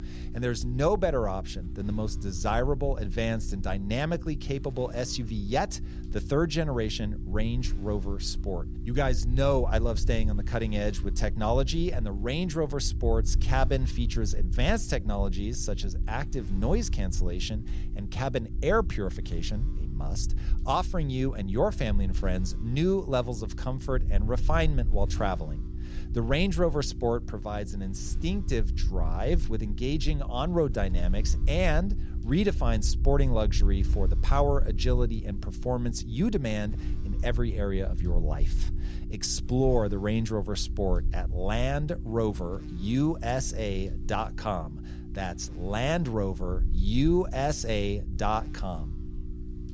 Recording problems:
high frequencies cut off; noticeable; nothing above 8 kHz
electrical hum; noticeable; throughout; 60 Hz, 20 dB below the speech
low rumble; faint; throughout; 20 dB below the speech

